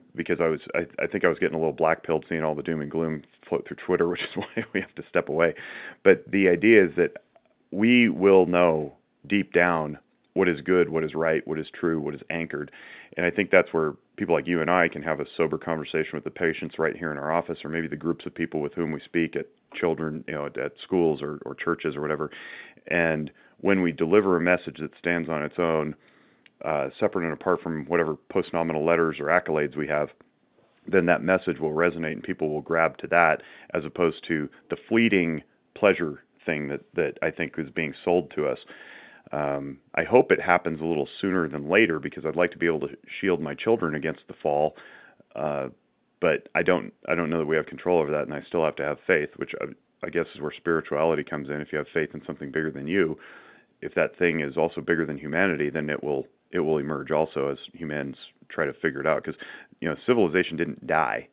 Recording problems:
phone-call audio

